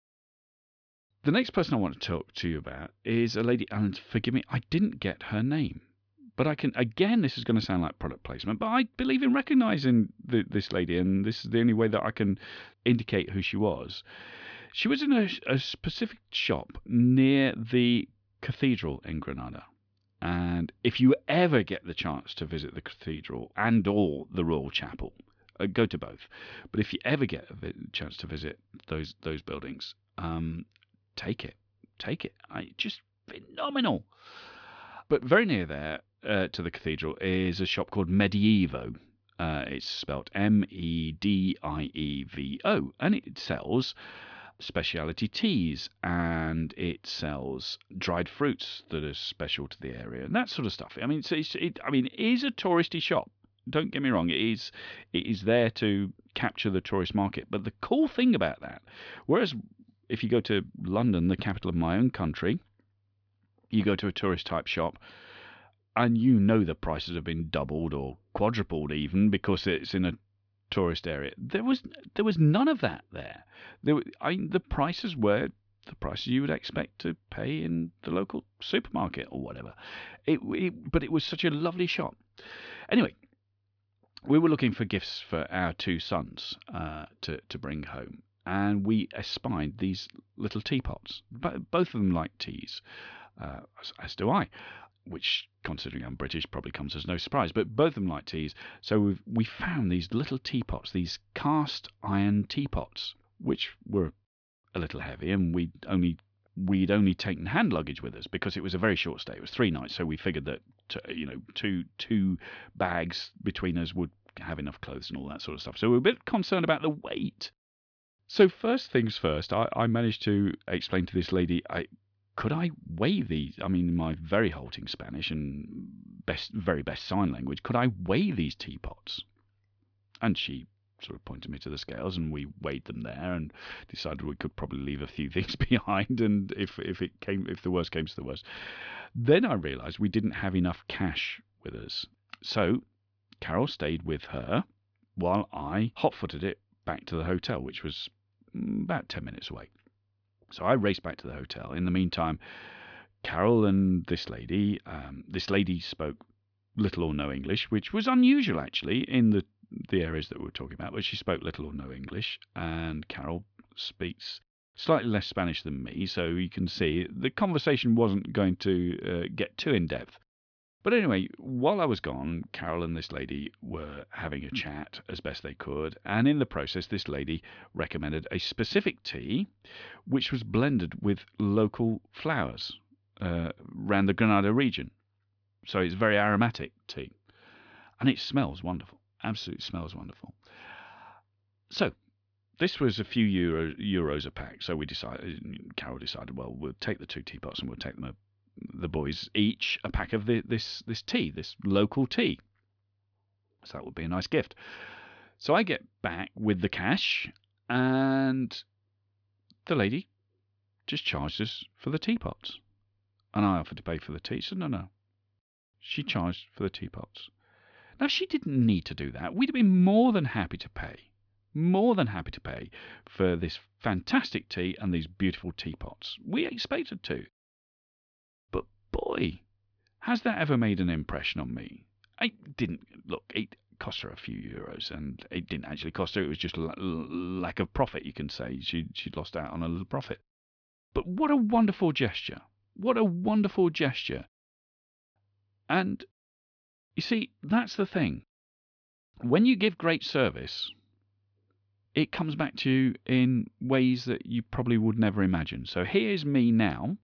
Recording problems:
high frequencies cut off; noticeable; nothing above 5.5 kHz

